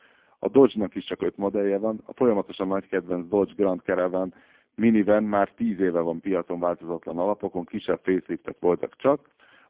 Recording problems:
phone-call audio; poor line; nothing above 3.5 kHz

